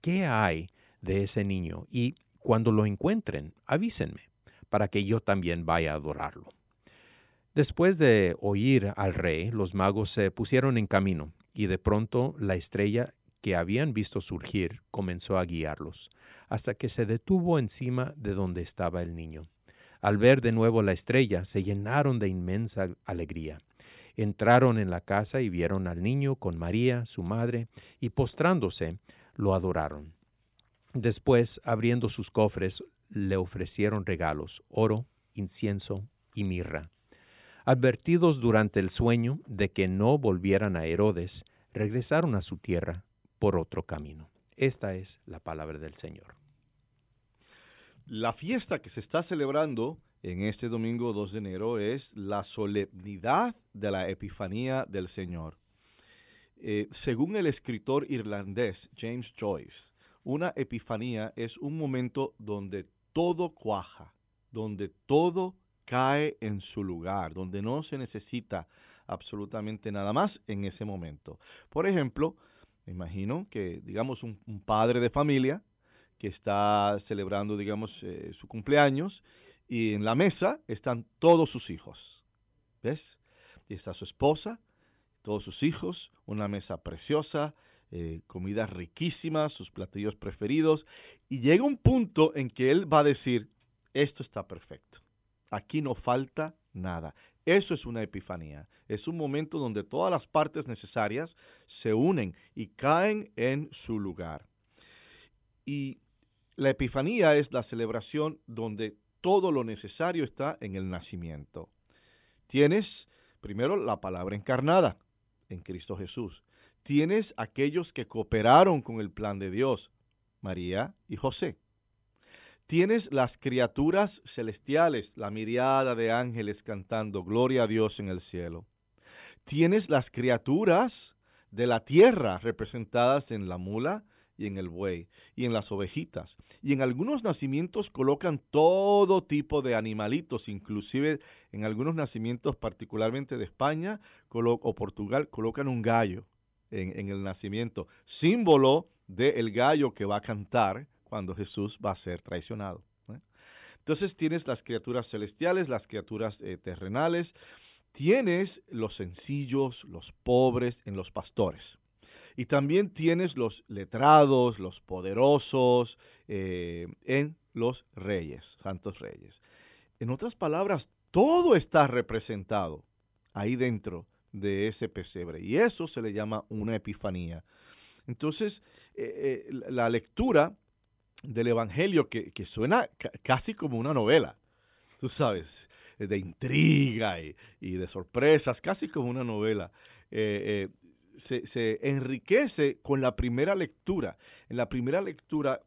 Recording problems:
high frequencies cut off; severe; nothing above 4 kHz

